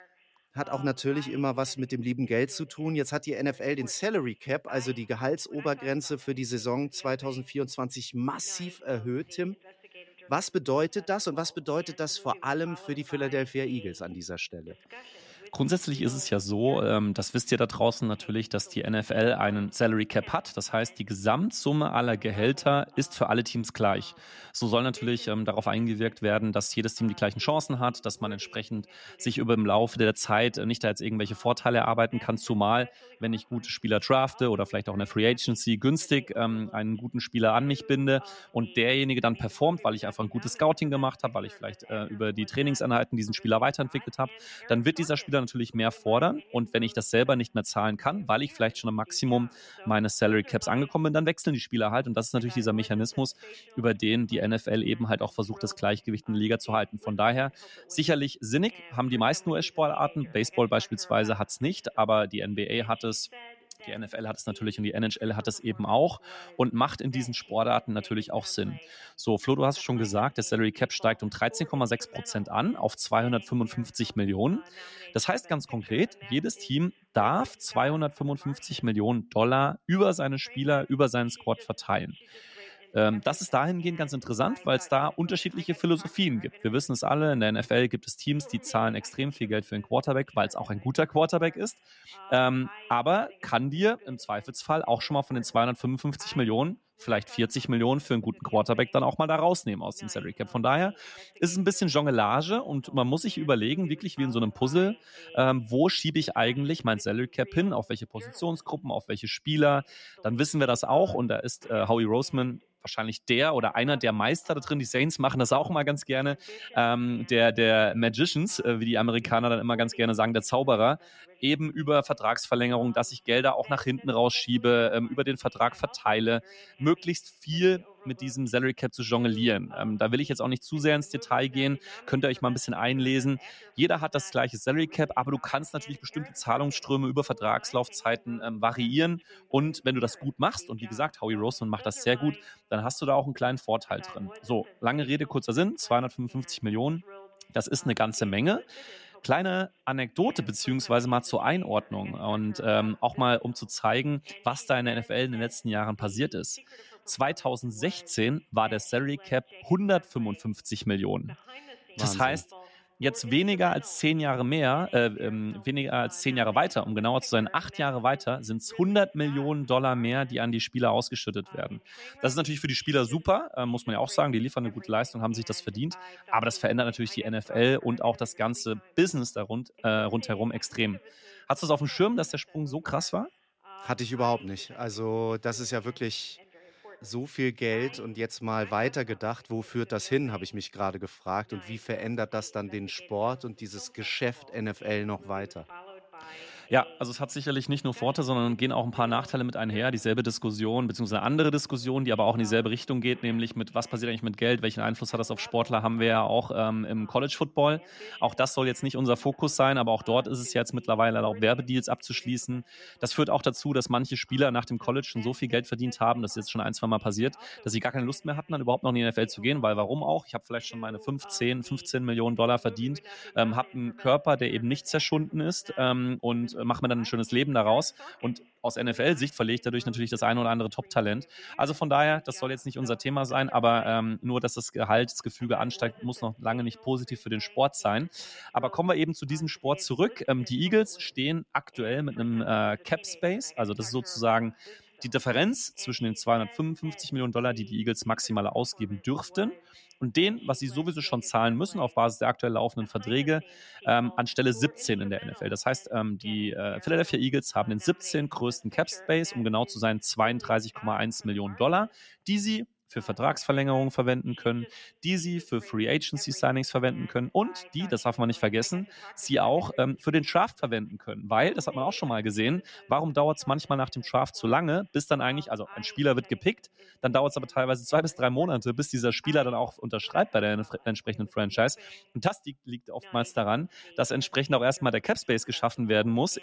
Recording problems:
high frequencies cut off; noticeable; nothing above 8 kHz
voice in the background; faint; throughout; 25 dB below the speech

